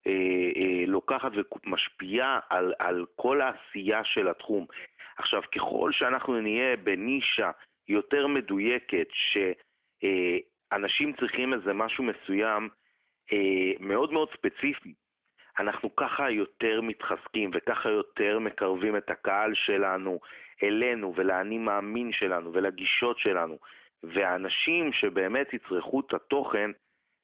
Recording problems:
phone-call audio; nothing above 3.5 kHz

